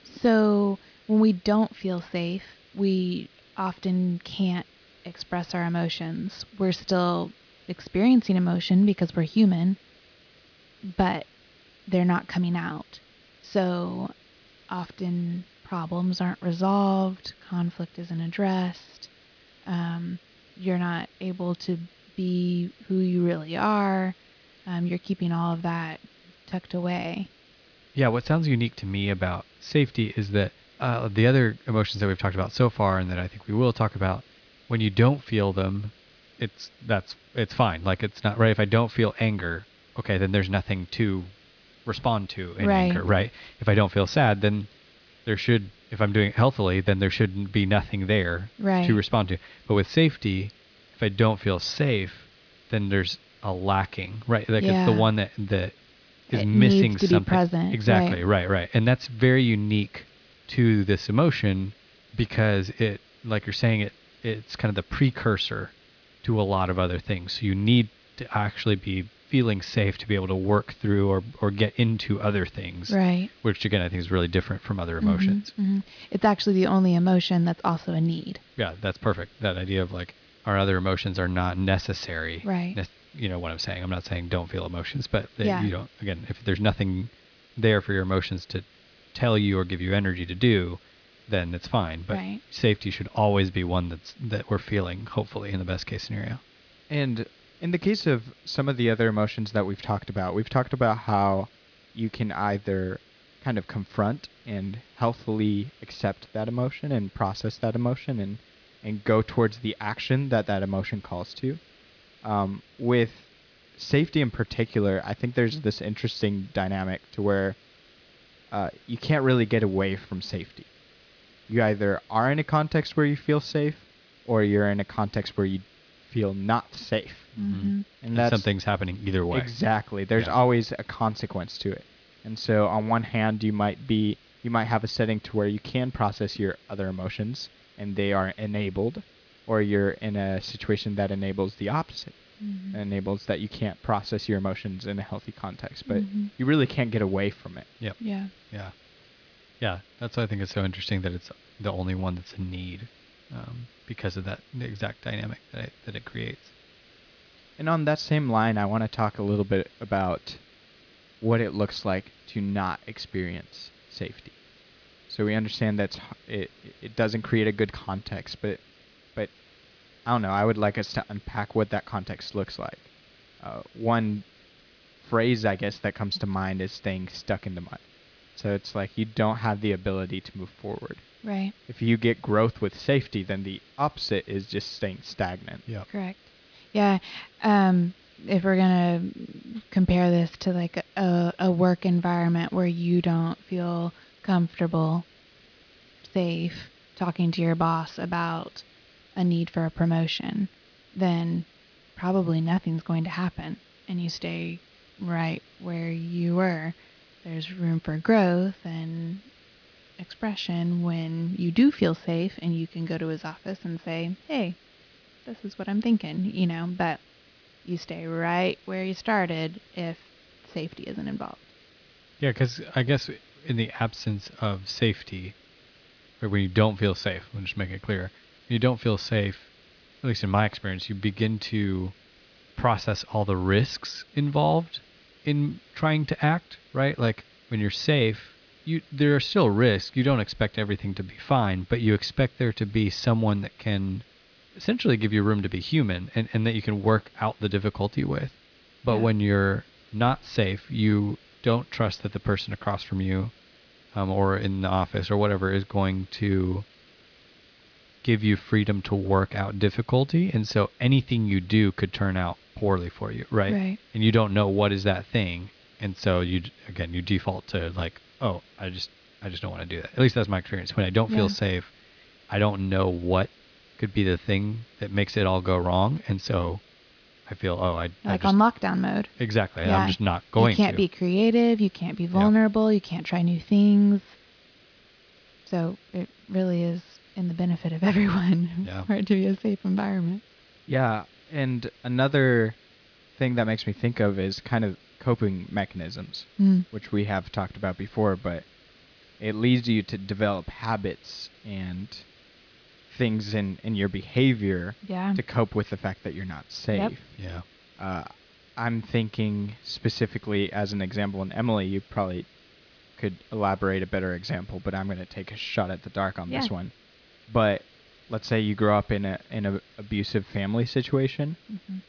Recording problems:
high frequencies cut off; noticeable; nothing above 5.5 kHz
hiss; faint; throughout; 30 dB below the speech

